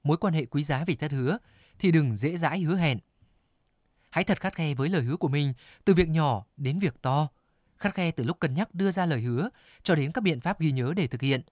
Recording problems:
high frequencies cut off; severe; nothing above 4 kHz

